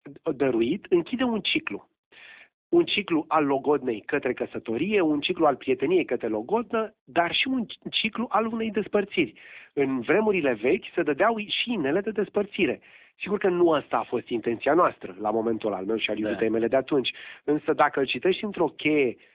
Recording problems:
phone-call audio

